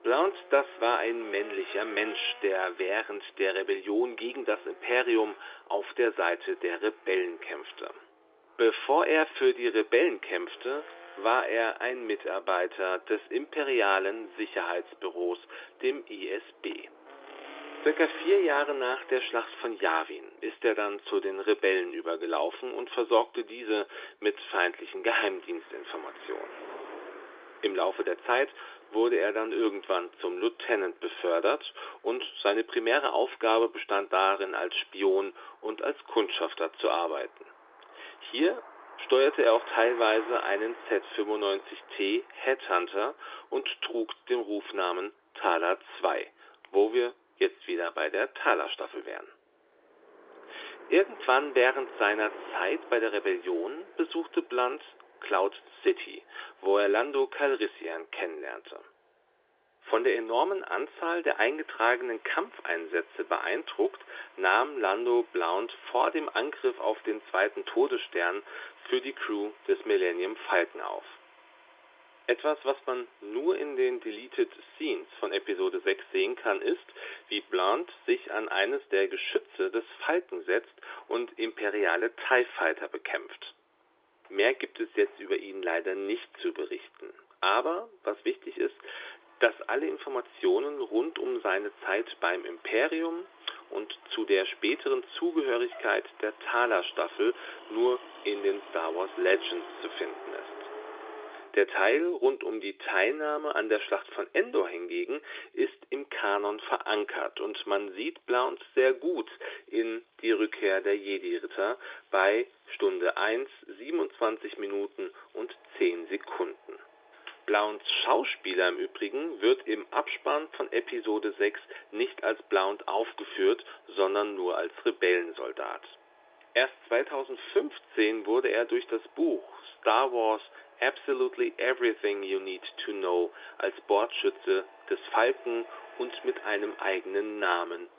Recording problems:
phone-call audio
traffic noise; faint; throughout; 20 dB below the speech

